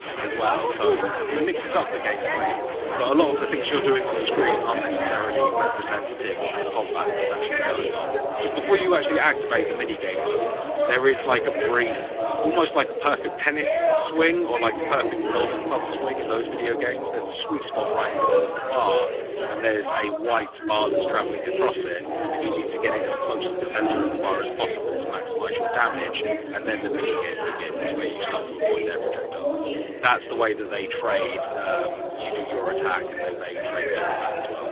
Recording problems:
phone-call audio; poor line; nothing above 3.5 kHz
chatter from many people; loud; throughout; as loud as the speech

